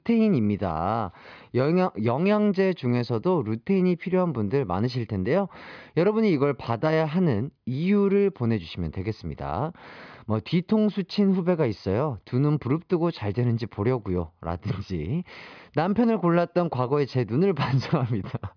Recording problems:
high frequencies cut off; noticeable; nothing above 5.5 kHz

